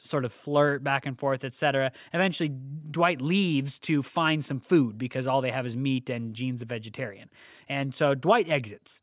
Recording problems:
high frequencies cut off; severe; nothing above 4 kHz

